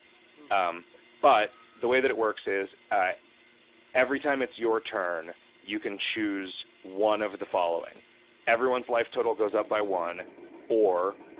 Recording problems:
phone-call audio
machinery noise; faint; throughout; 25 dB below the speech

